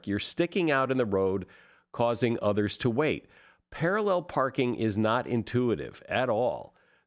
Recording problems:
high frequencies cut off; severe; nothing above 4 kHz

